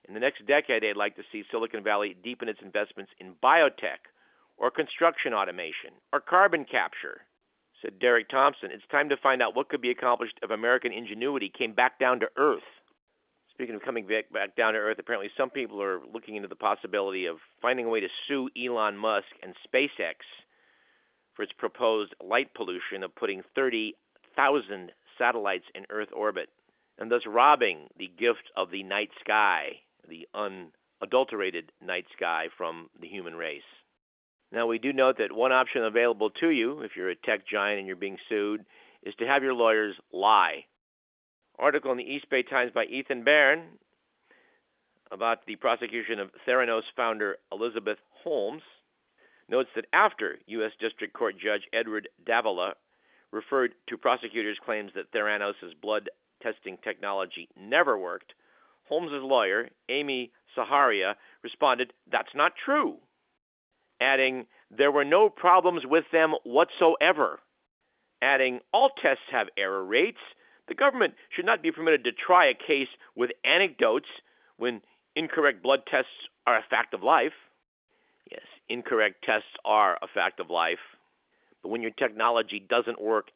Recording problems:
phone-call audio; nothing above 3.5 kHz

